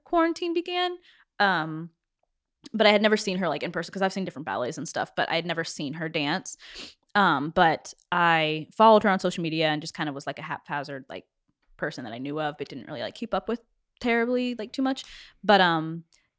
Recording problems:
high frequencies cut off; noticeable; nothing above 8 kHz

